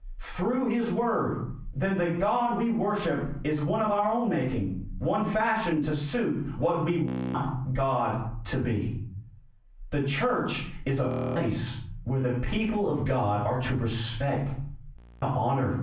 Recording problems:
off-mic speech; far
high frequencies cut off; severe; nothing above 4 kHz
squashed, flat; heavily
room echo; slight; dies away in 0.4 s
audio freezing; at 7 s, at 11 s and at 15 s

